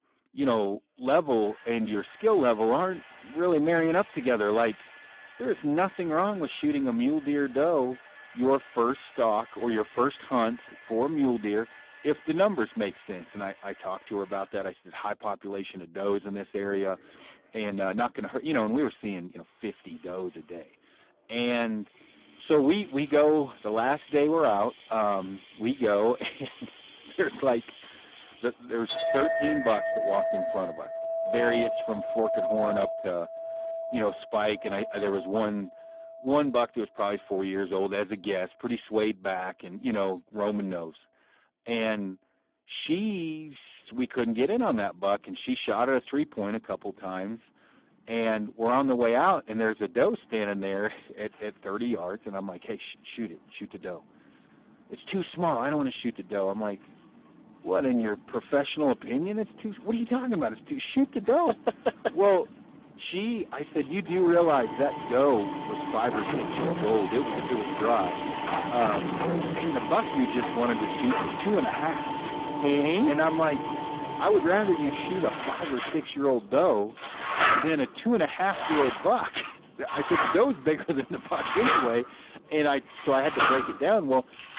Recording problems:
phone-call audio; poor line
distortion; slight; 10 dB below the speech
household noises; loud; throughout; 3 dB below the speech

